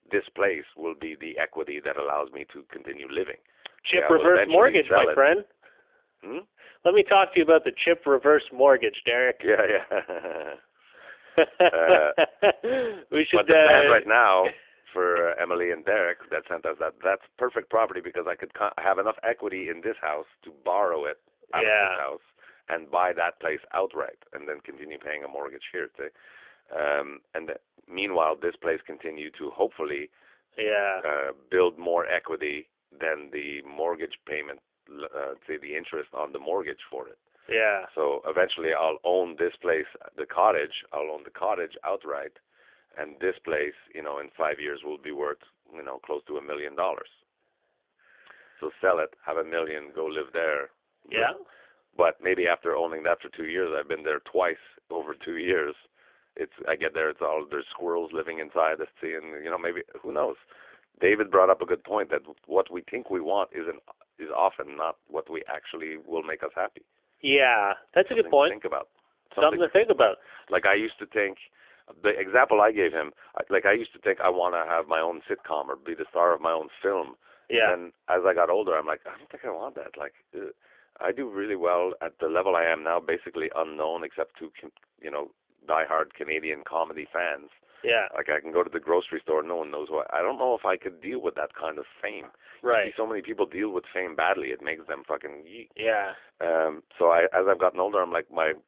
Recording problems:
phone-call audio; nothing above 3.5 kHz

